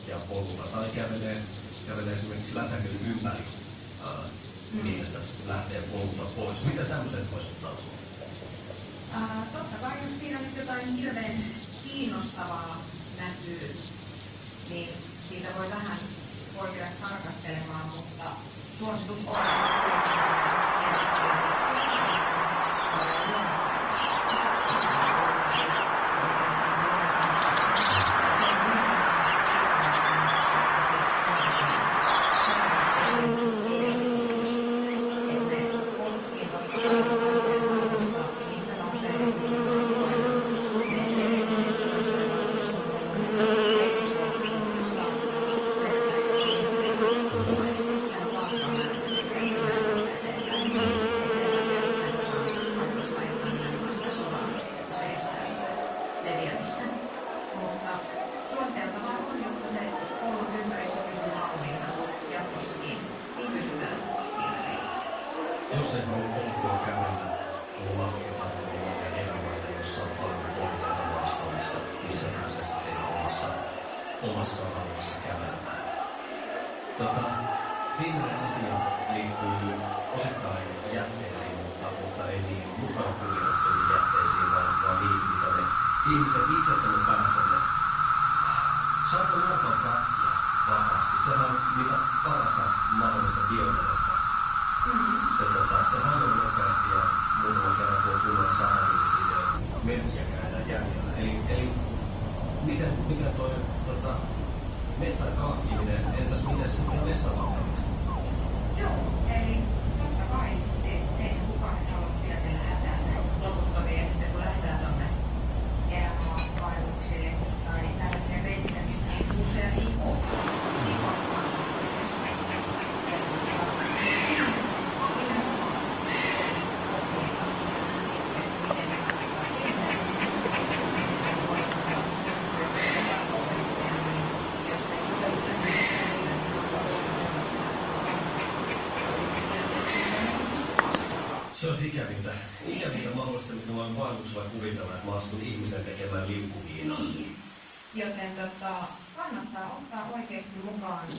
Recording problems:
off-mic speech; far
high frequencies cut off; severe; nothing above 4 kHz
room echo; noticeable; dies away in 0.6 s
garbled, watery; slightly
animal sounds; very loud; throughout; 8 dB above the speech
hiss; noticeable; throughout; 15 dB below the speech

